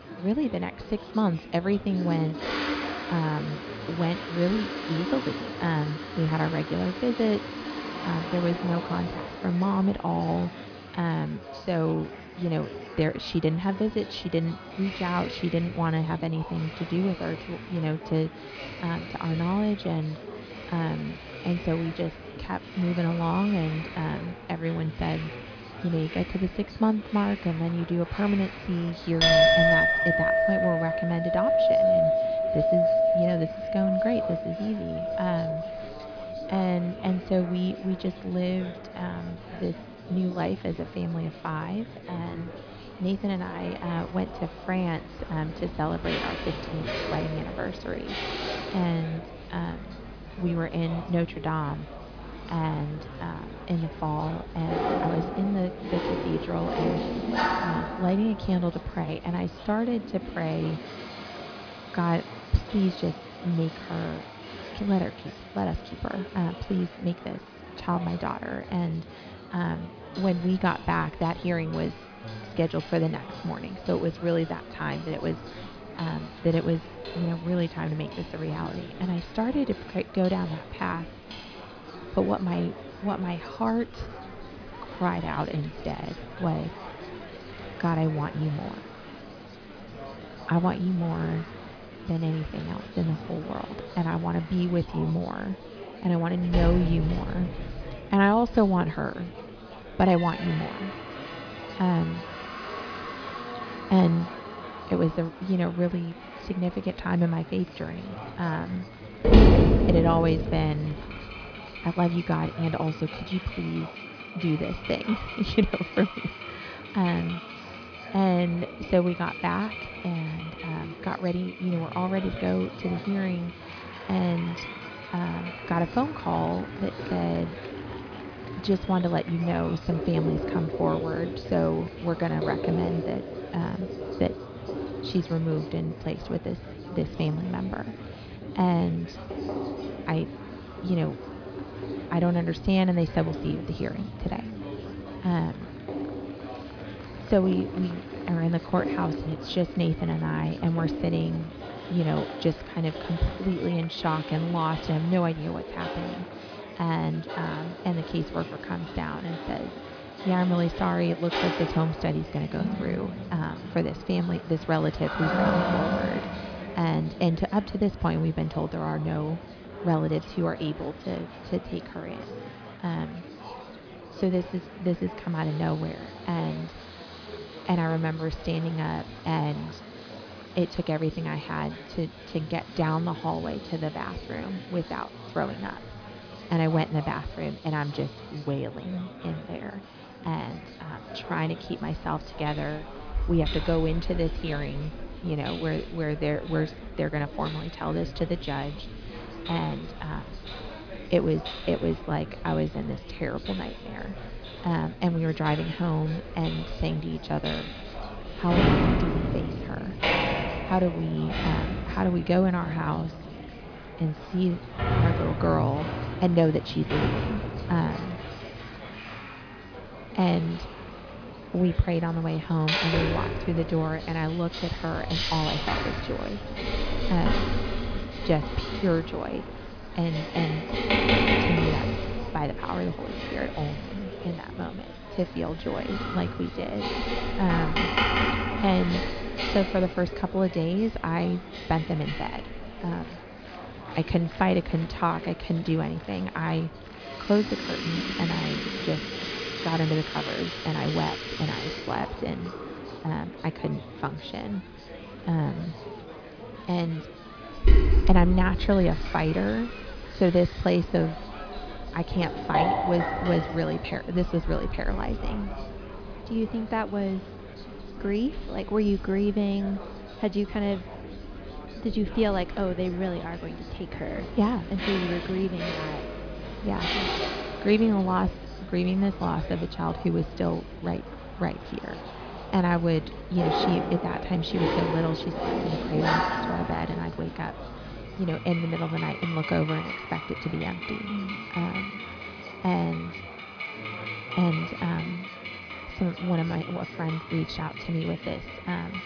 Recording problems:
high frequencies cut off; noticeable; nothing above 5.5 kHz
household noises; loud; throughout; 3 dB below the speech
murmuring crowd; noticeable; throughout; 15 dB below the speech

